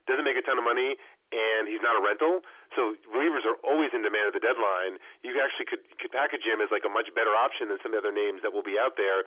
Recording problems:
distortion; heavy; 6 dB below the speech
phone-call audio; nothing above 3.5 kHz

